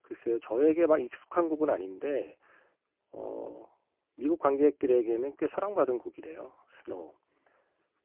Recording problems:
phone-call audio; poor line

